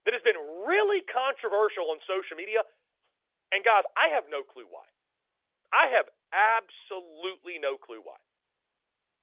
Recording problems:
phone-call audio; nothing above 3.5 kHz

